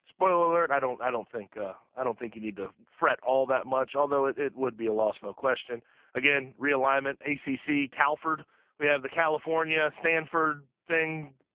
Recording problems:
phone-call audio; poor line

